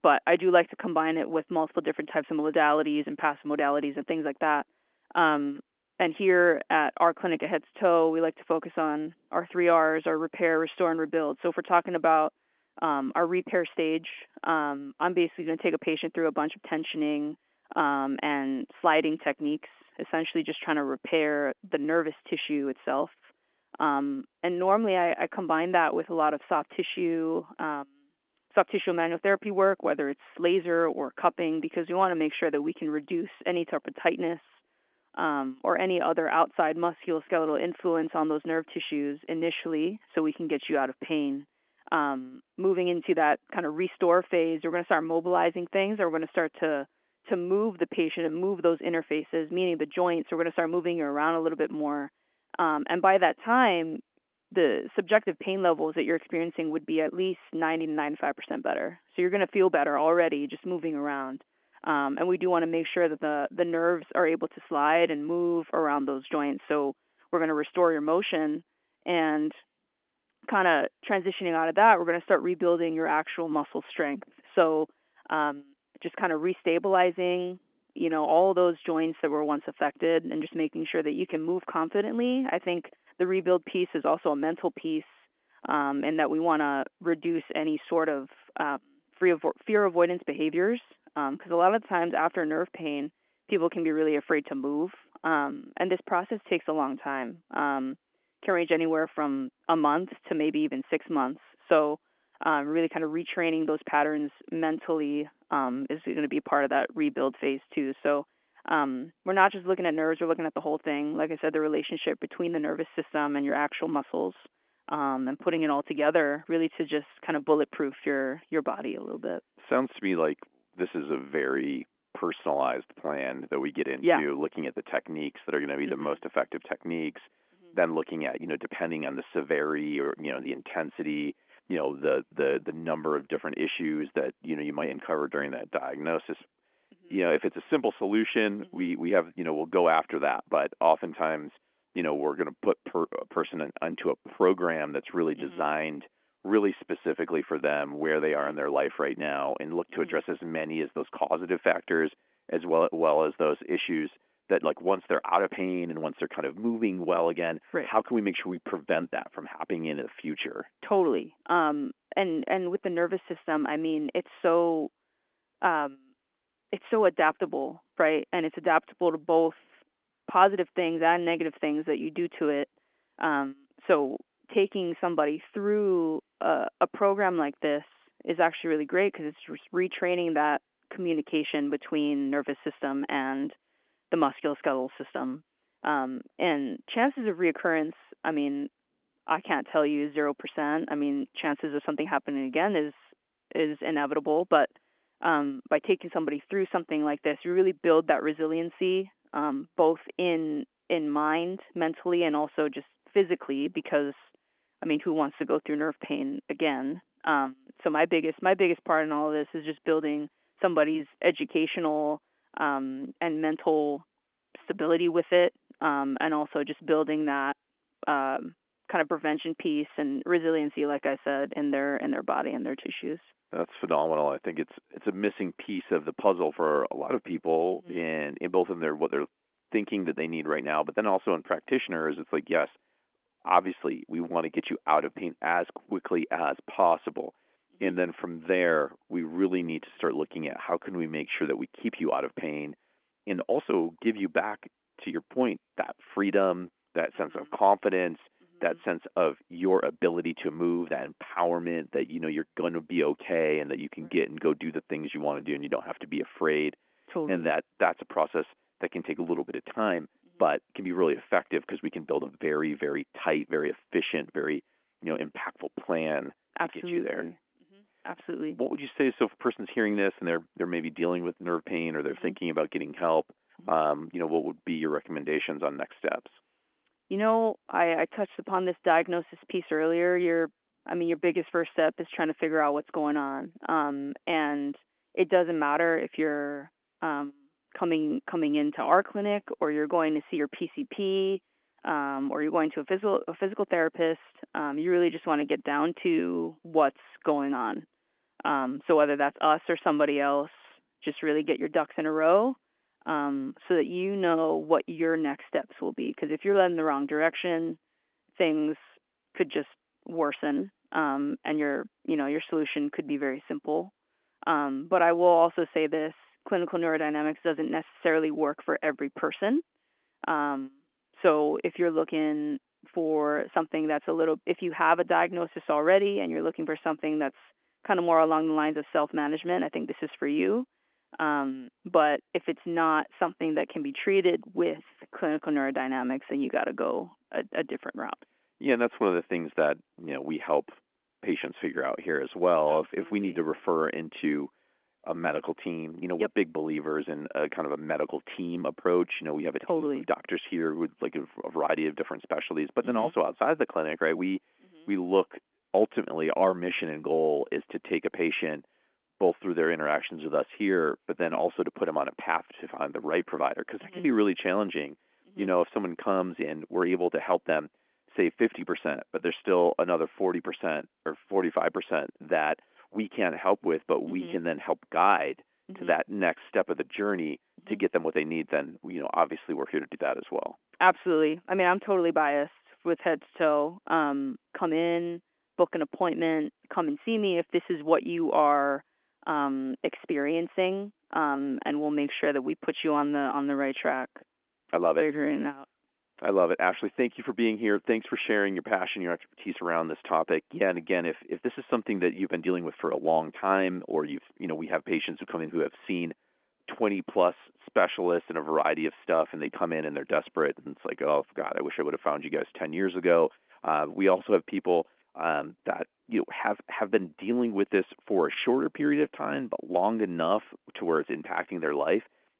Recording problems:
phone-call audio

